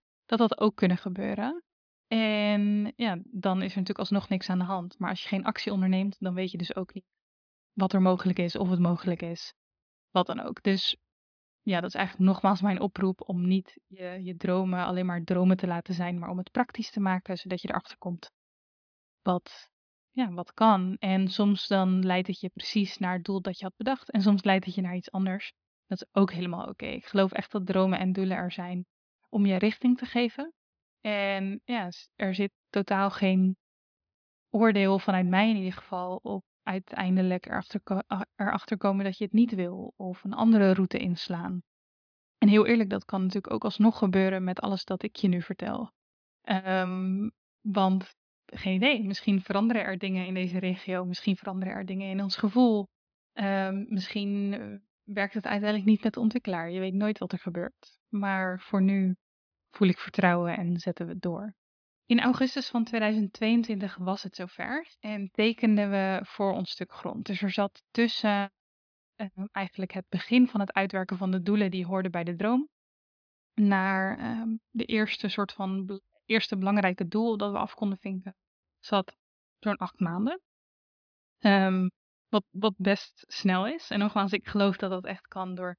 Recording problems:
high frequencies cut off; noticeable; nothing above 5.5 kHz

